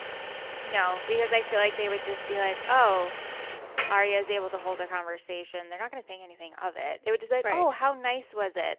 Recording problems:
phone-call audio; nothing above 3 kHz
traffic noise; loud; until 5 s; 8 dB below the speech

